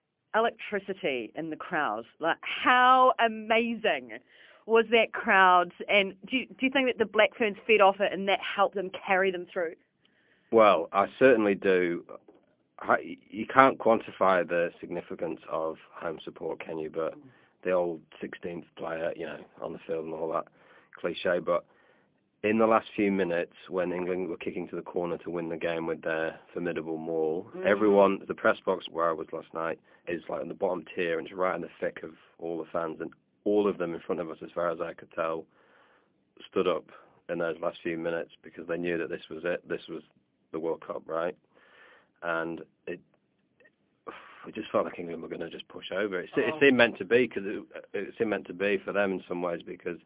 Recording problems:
phone-call audio; poor line; nothing above 3.5 kHz

